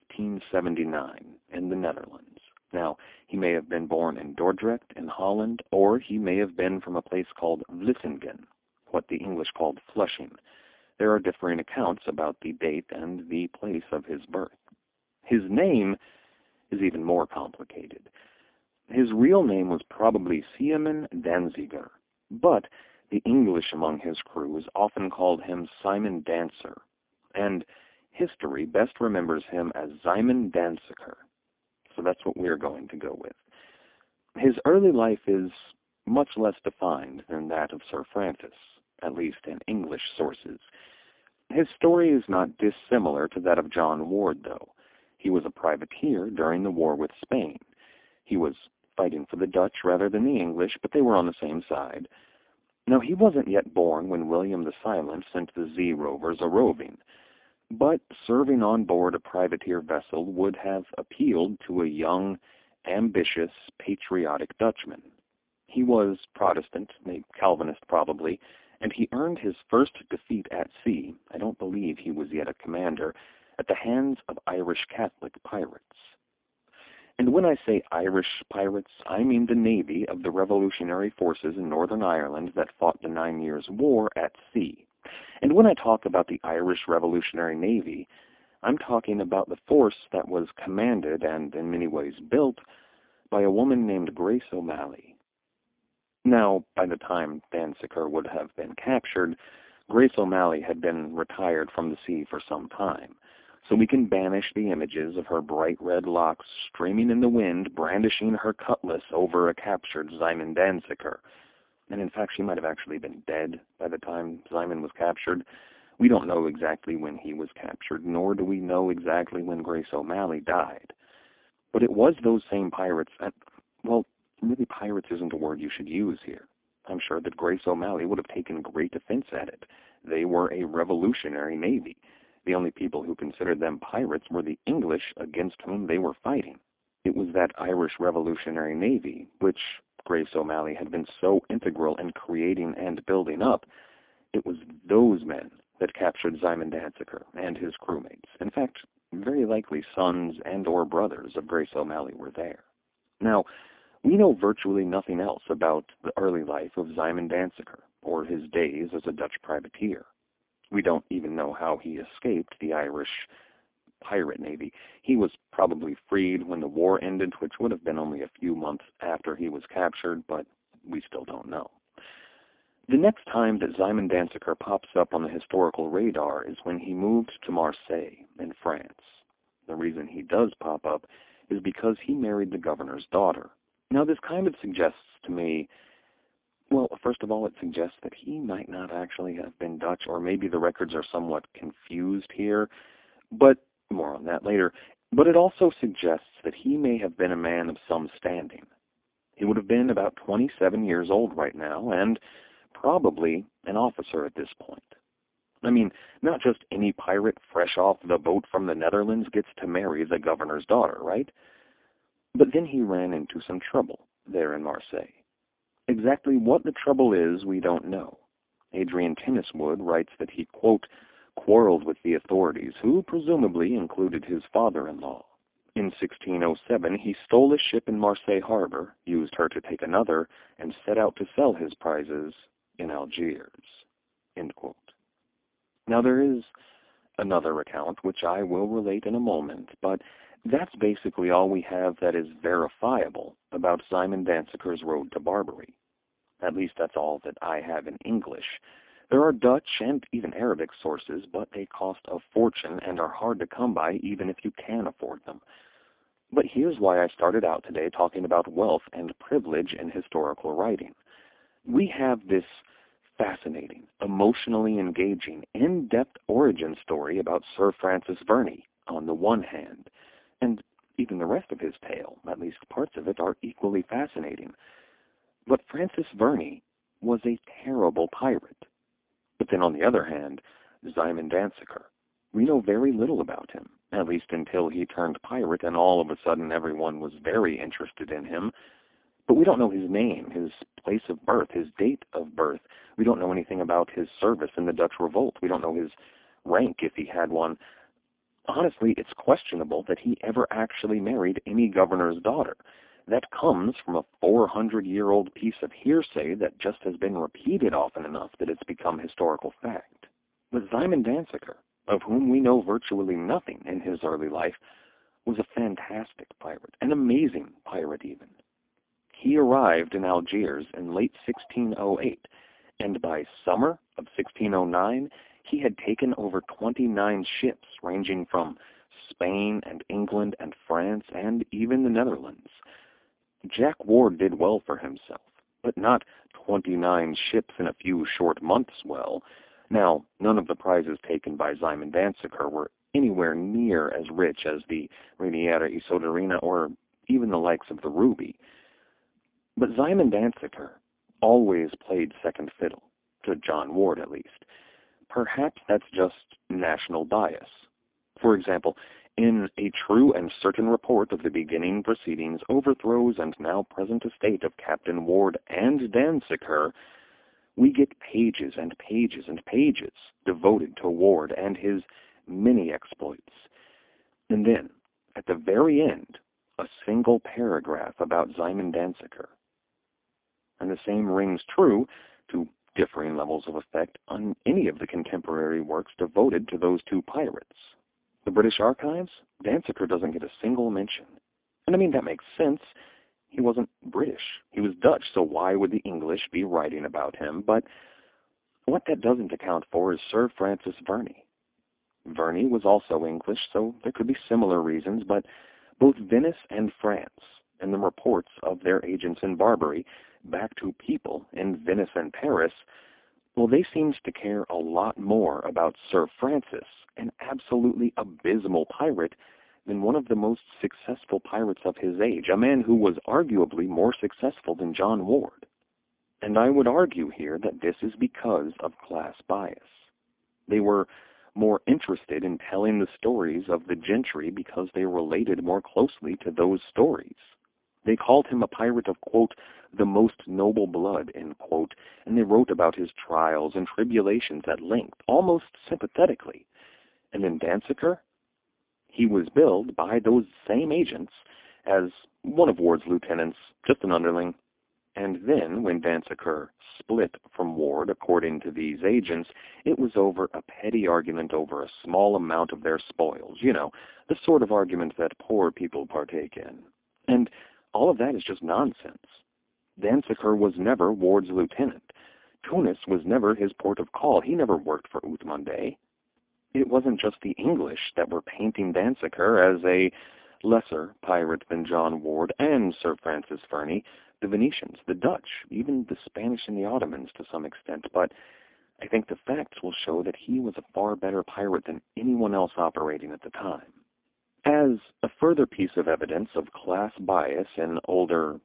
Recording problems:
phone-call audio; poor line

